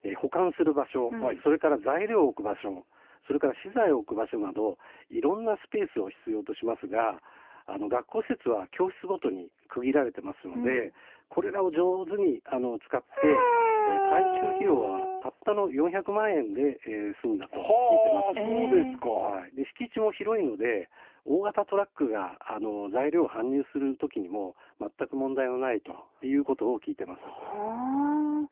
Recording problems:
phone-call audio
dog barking; loud; from 13 to 15 s; peak 6 dB above the speech

